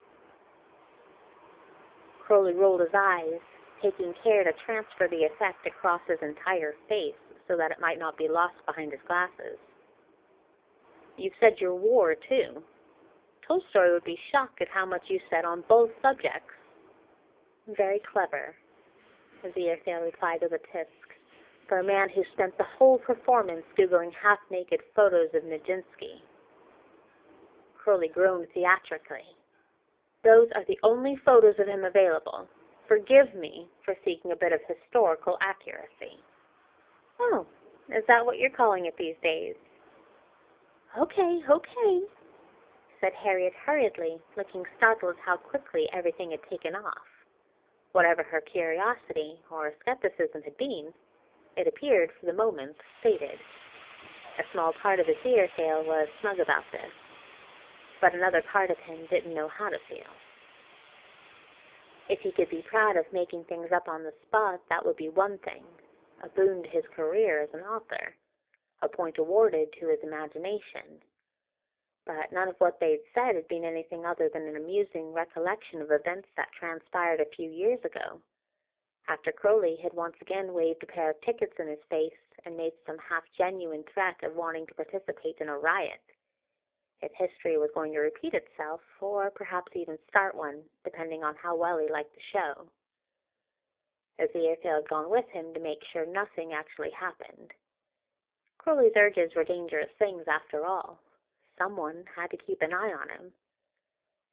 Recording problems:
phone-call audio; poor line; nothing above 3.5 kHz
wind in the background; faint; until 1:08; 25 dB below the speech

